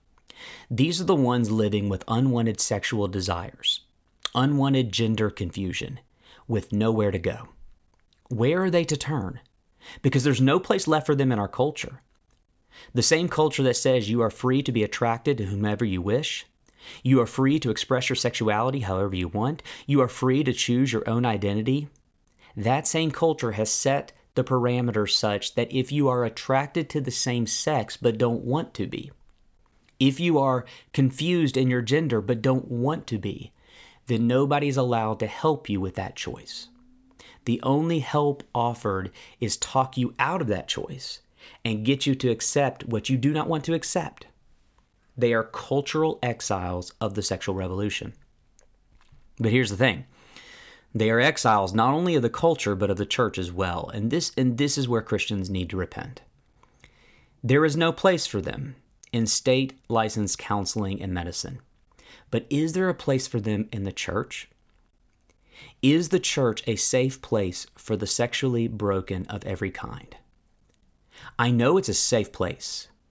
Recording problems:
high frequencies cut off; noticeable; nothing above 8 kHz

